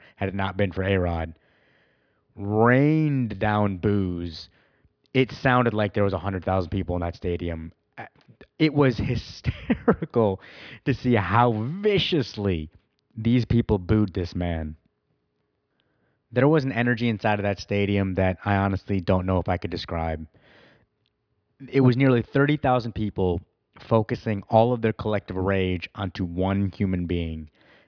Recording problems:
high frequencies cut off; noticeable; nothing above 5.5 kHz

